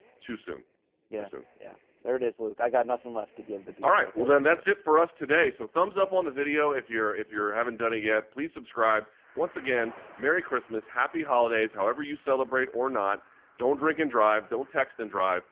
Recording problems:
phone-call audio; poor line; nothing above 3.5 kHz
traffic noise; faint; throughout; 30 dB below the speech

